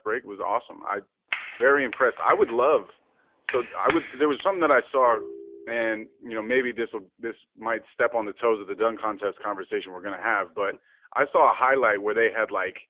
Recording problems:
phone-call audio; nothing above 3.5 kHz
keyboard typing; noticeable; from 1.5 to 4.5 s; peak 5 dB below the speech
phone ringing; faint; at 5 s; peak 15 dB below the speech

